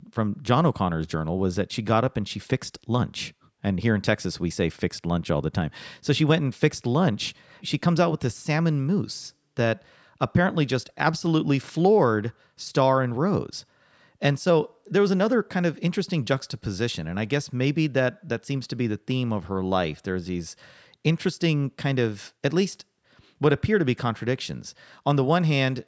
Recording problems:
high frequencies cut off; noticeable; nothing above 8 kHz

